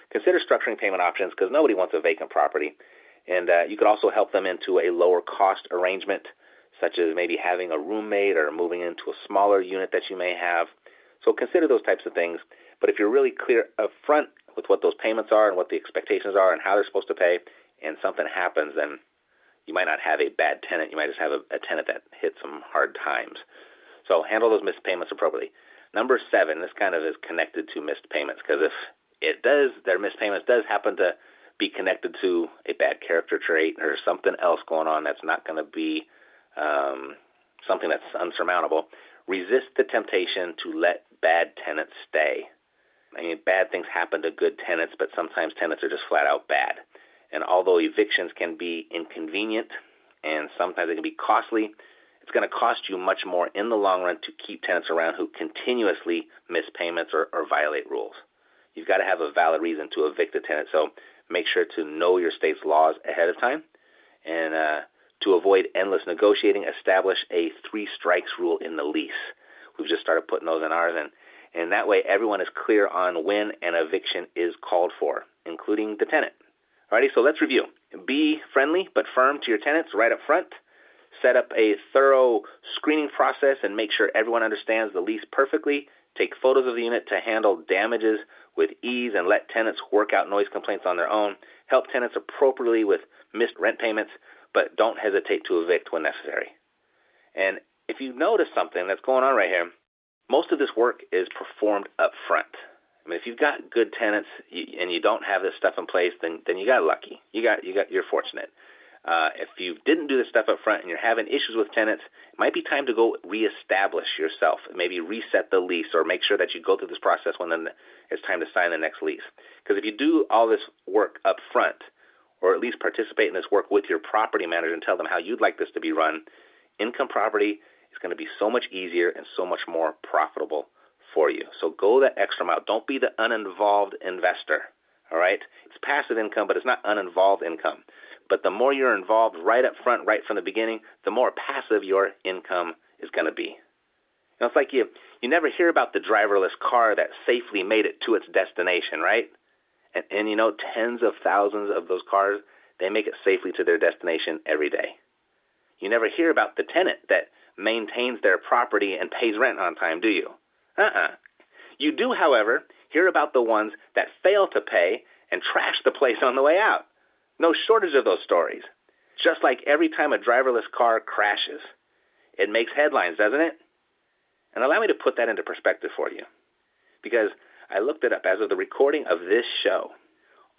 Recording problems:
phone-call audio

